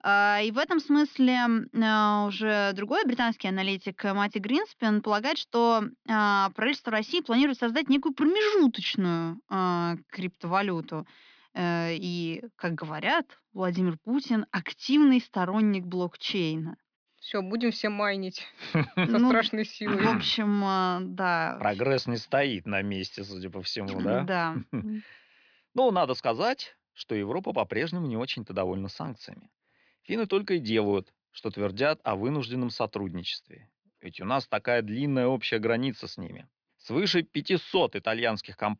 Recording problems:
high frequencies cut off; noticeable; nothing above 5.5 kHz

